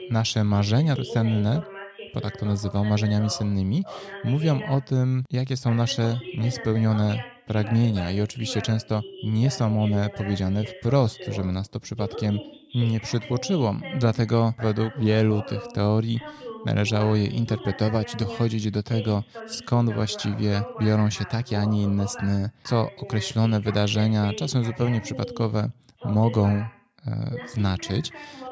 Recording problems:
high frequencies cut off; noticeable; nothing above 8 kHz
voice in the background; noticeable; throughout; 15 dB below the speech

